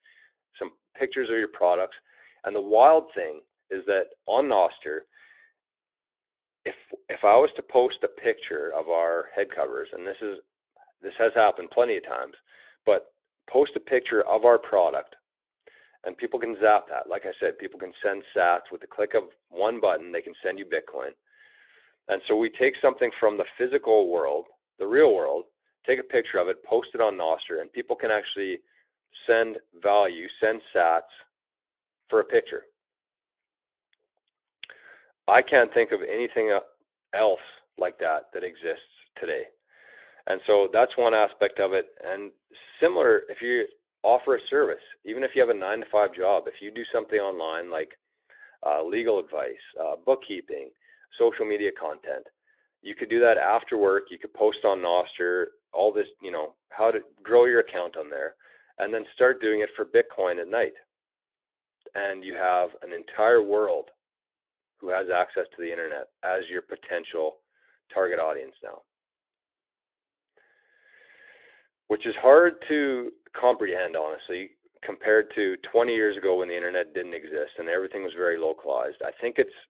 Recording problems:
phone-call audio; nothing above 3.5 kHz

